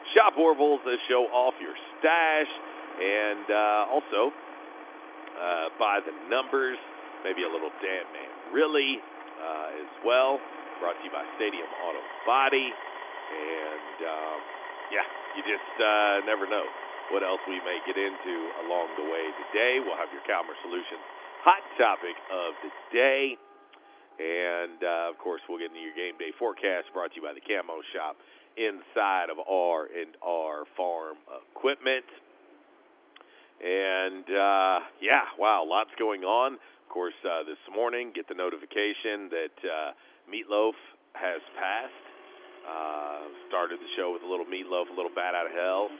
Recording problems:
phone-call audio; nothing above 3.5 kHz
traffic noise; noticeable; throughout; 15 dB below the speech

